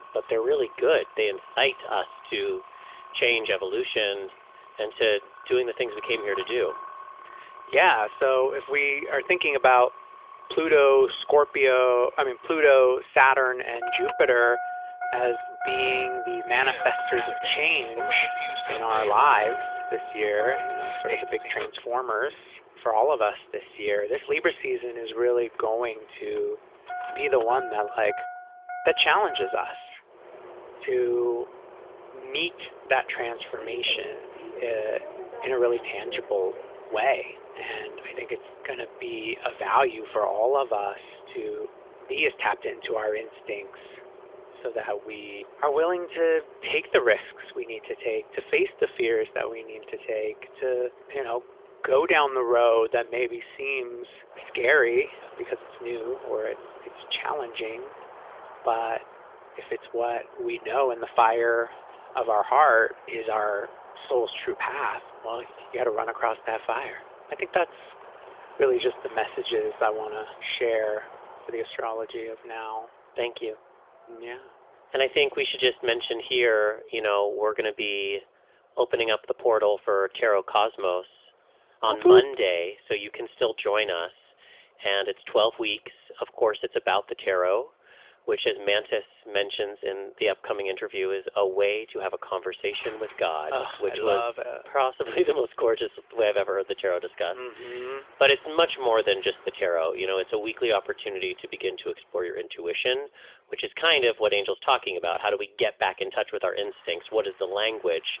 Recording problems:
phone-call audio; nothing above 3.5 kHz
traffic noise; noticeable; throughout; 15 dB below the speech

